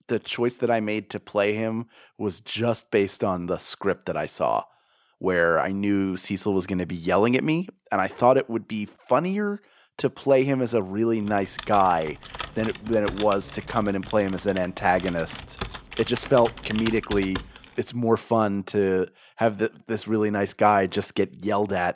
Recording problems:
high frequencies cut off; severe; nothing above 4 kHz
keyboard typing; noticeable; from 11 to 18 s; peak 8 dB below the speech

